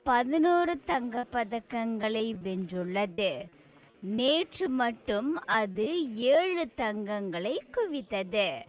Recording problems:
high frequencies cut off; severe; nothing above 4 kHz
wrong speed, natural pitch; too slow; 0.6 times normal speed
chatter from many people; faint; throughout; 30 dB below the speech
choppy; very; at 1 s, from 2 to 5 s and at 5.5 s; 8% of the speech affected

